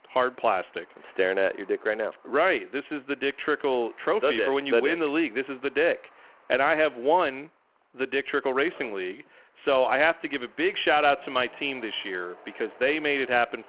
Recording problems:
phone-call audio
traffic noise; faint; throughout; 30 dB below the speech

